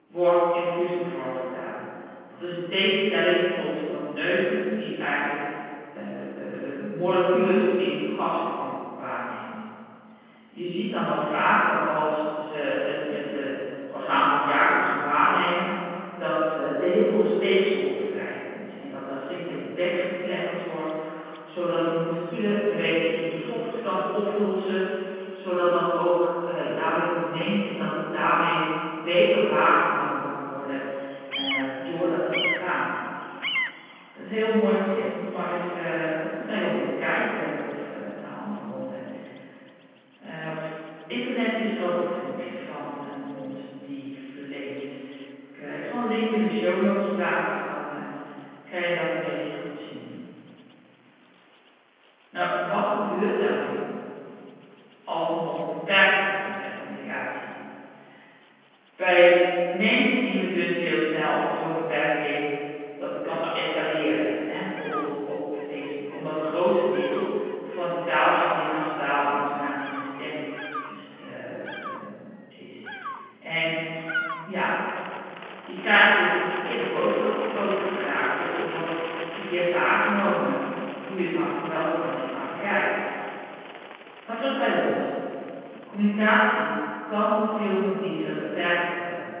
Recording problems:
room echo; strong; dies away in 2.2 s
off-mic speech; far
phone-call audio; nothing above 3 kHz
animal sounds; noticeable; throughout; 10 dB below the speech

